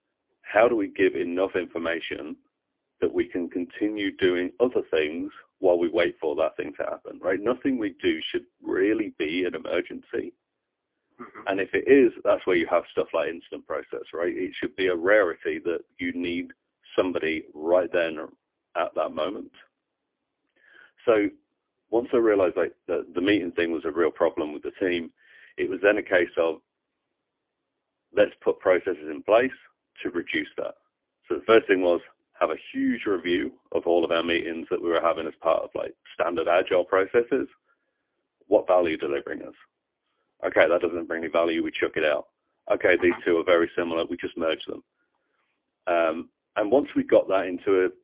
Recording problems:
phone-call audio; poor line; nothing above 3.5 kHz

